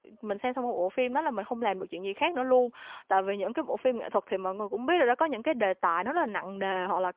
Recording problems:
phone-call audio; poor line; nothing above 3 kHz

